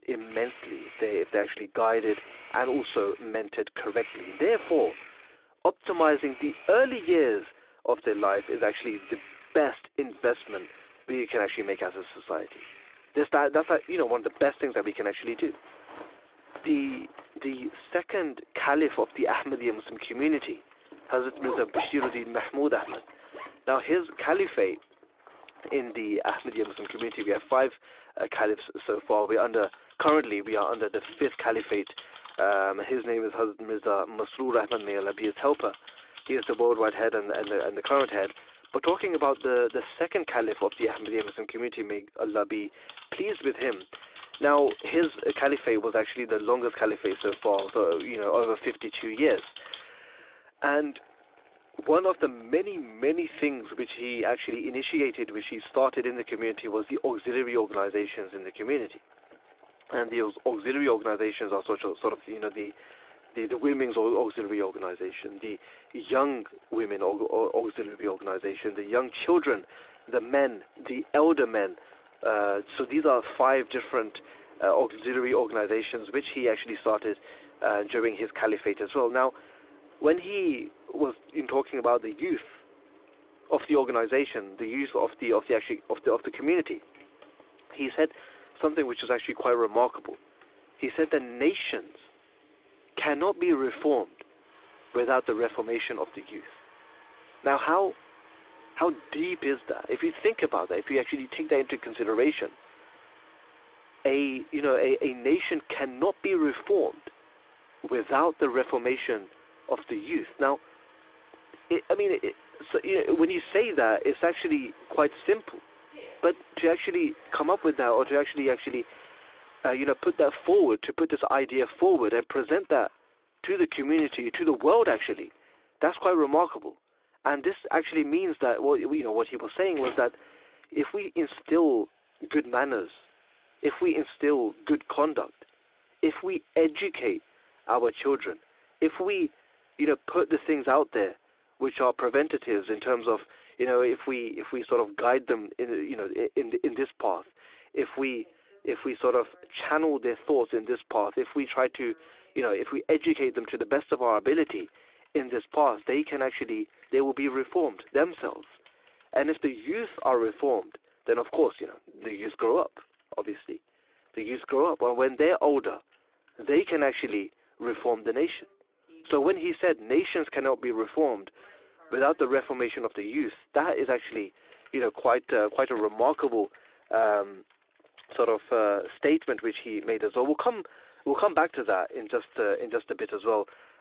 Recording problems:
phone-call audio
household noises; faint; throughout; 20 dB below the speech

